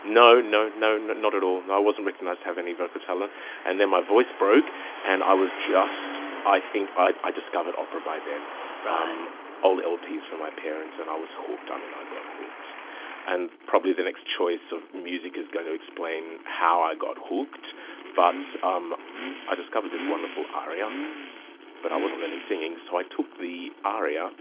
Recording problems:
phone-call audio; nothing above 3.5 kHz
traffic noise; noticeable; throughout; 15 dB below the speech

